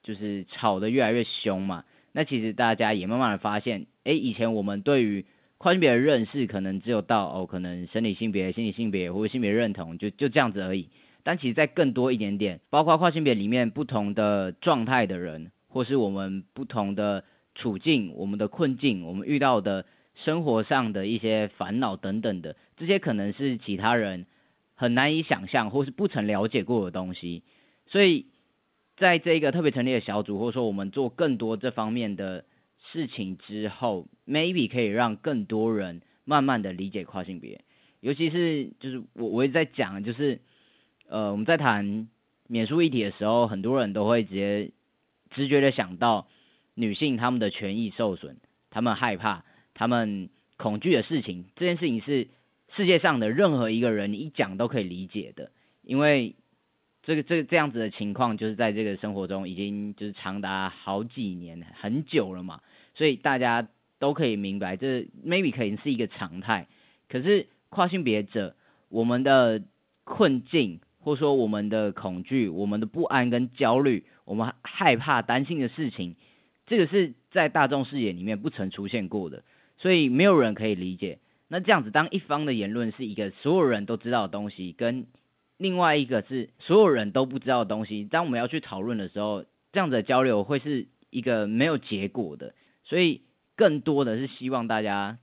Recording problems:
phone-call audio; nothing above 4 kHz

